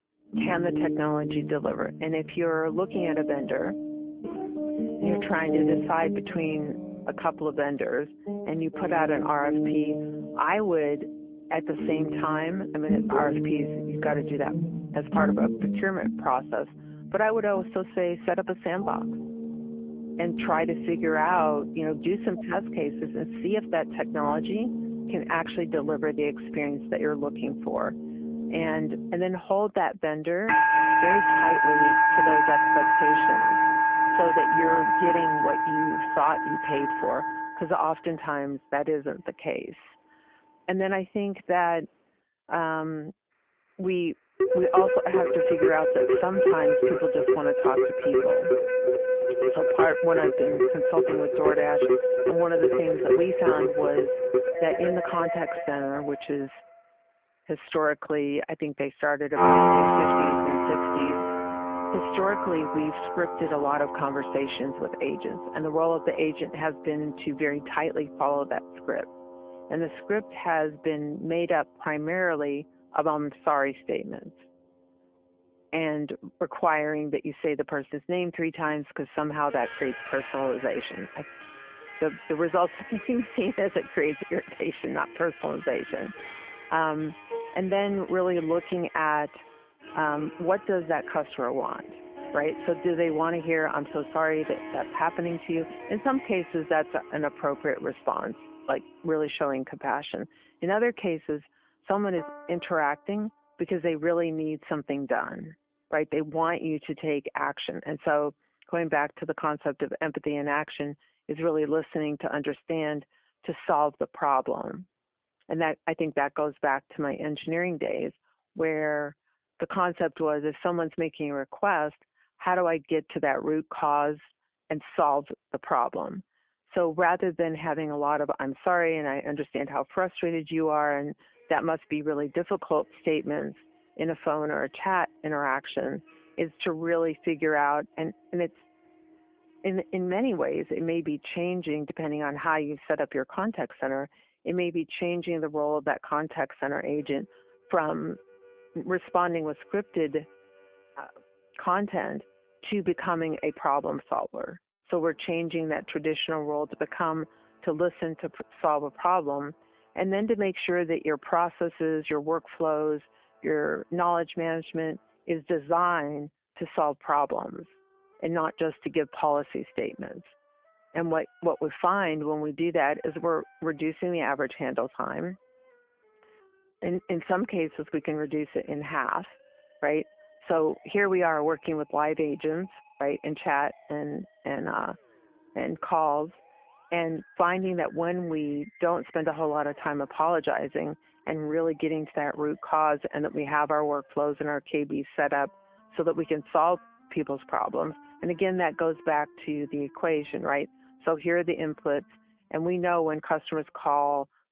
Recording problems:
phone-call audio; nothing above 3.5 kHz
background music; very loud; throughout; 2 dB above the speech

